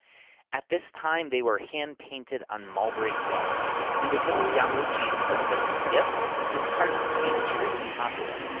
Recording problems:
phone-call audio; poor line; nothing above 3 kHz
traffic noise; very loud; from 3 s on; 3 dB above the speech

